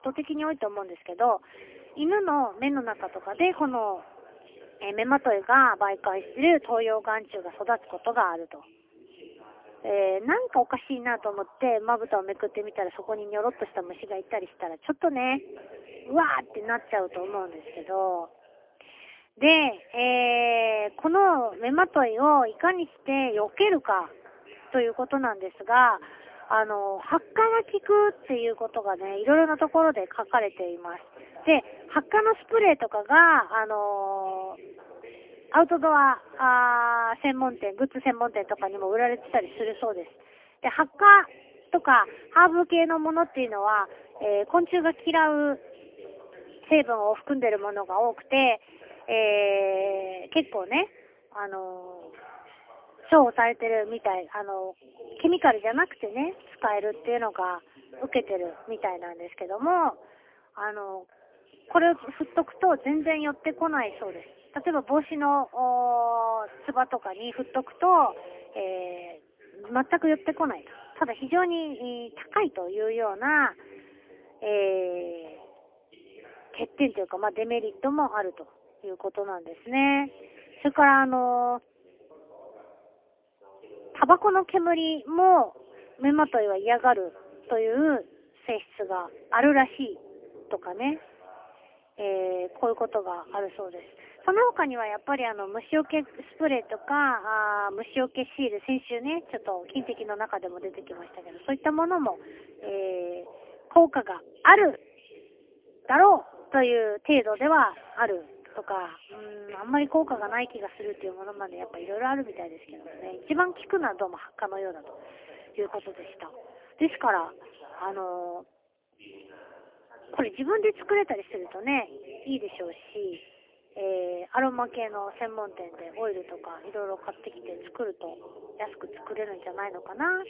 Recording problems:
phone-call audio; poor line; nothing above 3 kHz
voice in the background; faint; throughout; 25 dB below the speech

